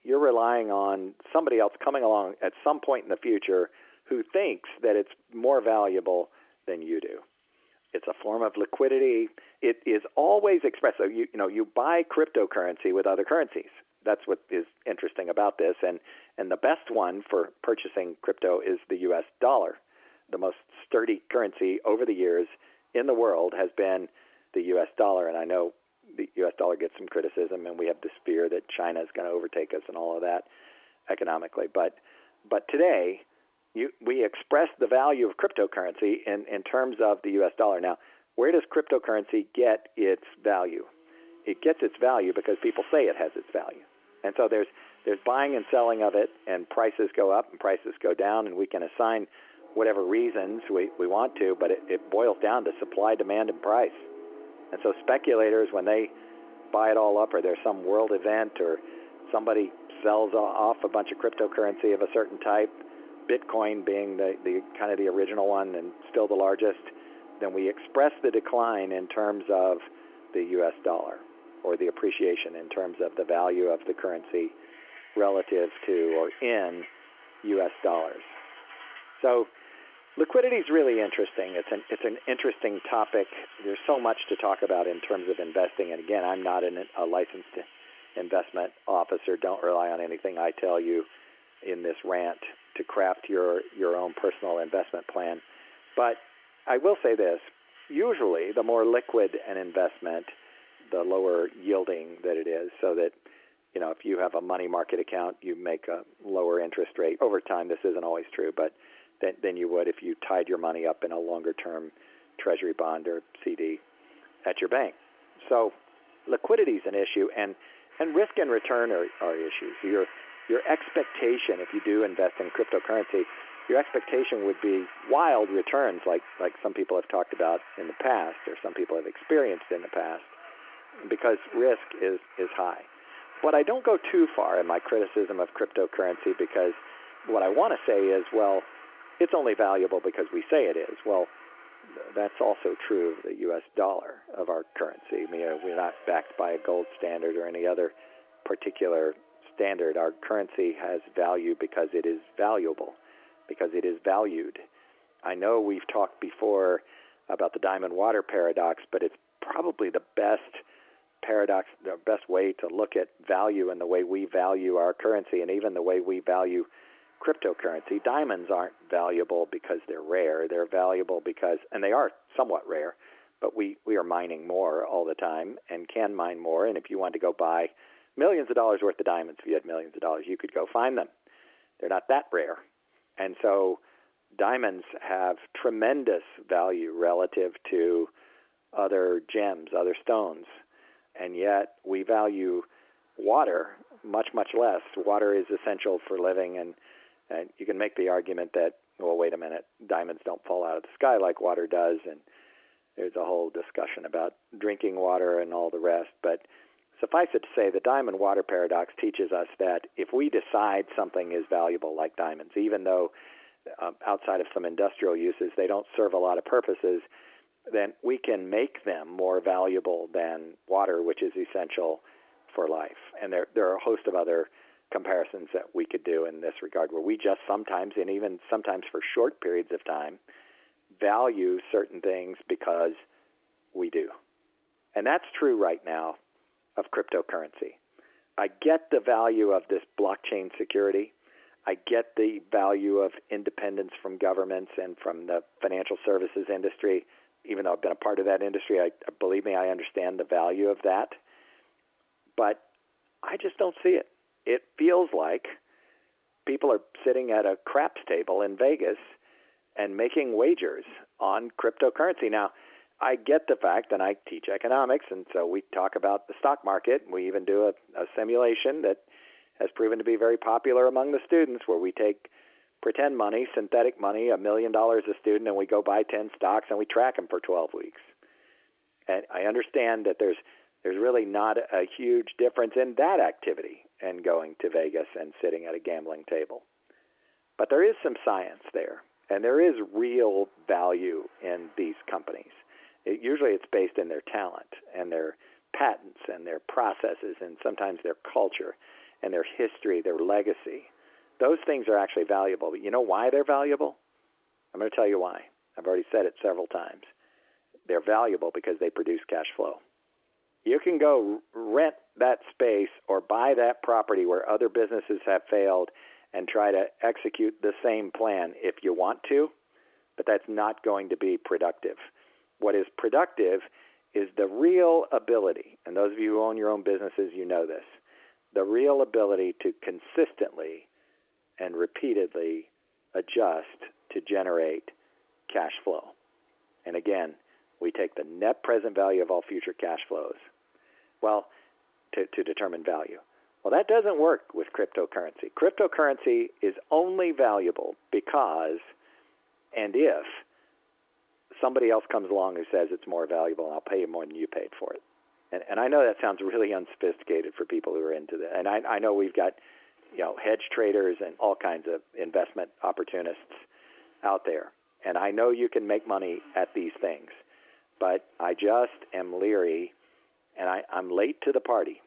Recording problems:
phone-call audio
traffic noise; faint; throughout; 20 dB below the speech

